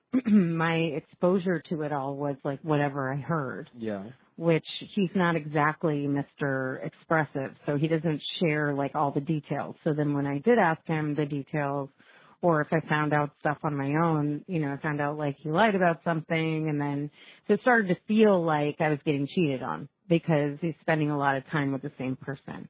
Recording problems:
garbled, watery; badly; nothing above 4 kHz
high frequencies cut off; slight

